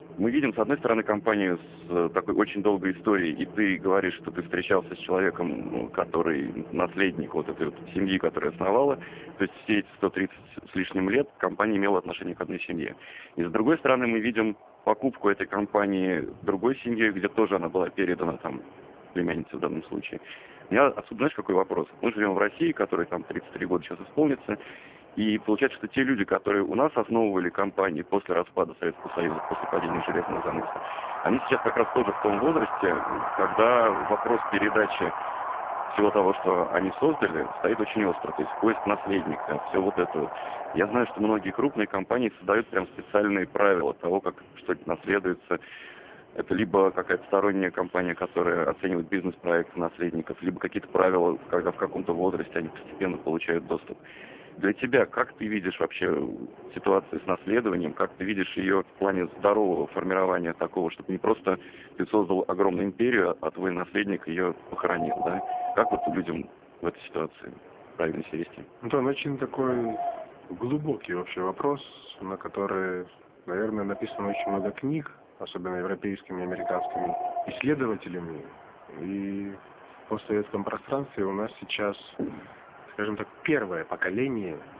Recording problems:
phone-call audio; poor line
wind in the background; loud; throughout; 9 dB below the speech

